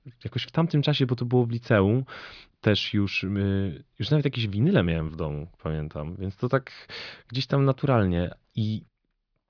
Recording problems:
high frequencies cut off; noticeable; nothing above 5.5 kHz

